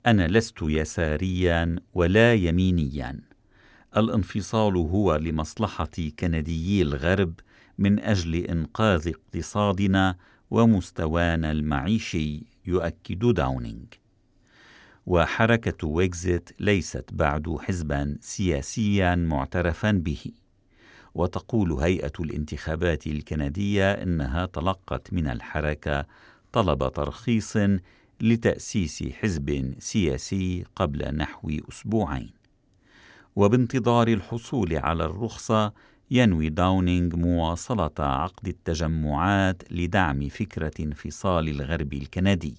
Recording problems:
high frequencies cut off; noticeable; nothing above 8 kHz

